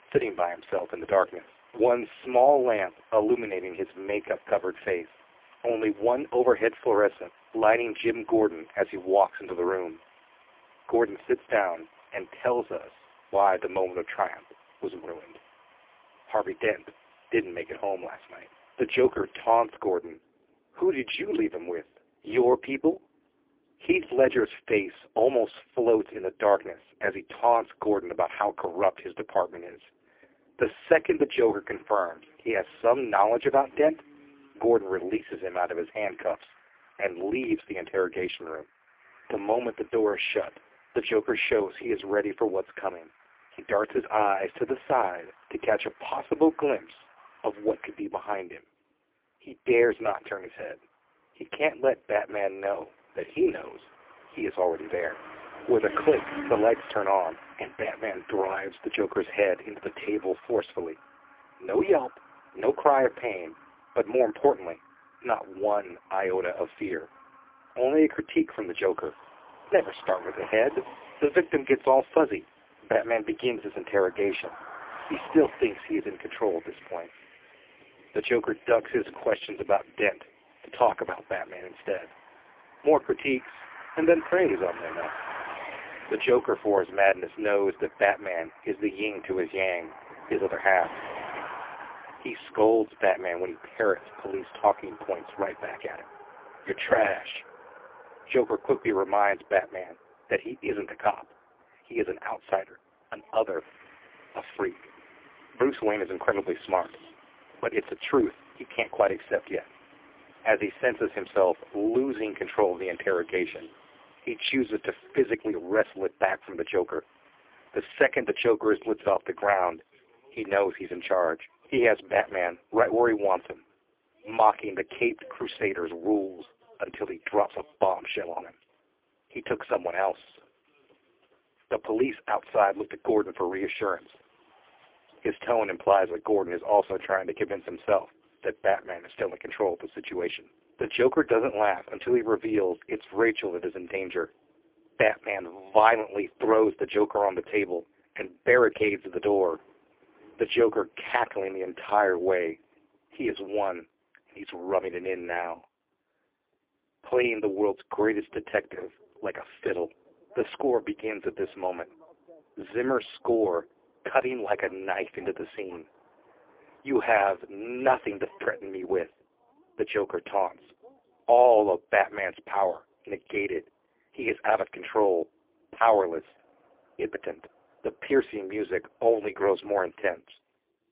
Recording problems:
phone-call audio; poor line; nothing above 3.5 kHz
traffic noise; faint; throughout; 20 dB below the speech

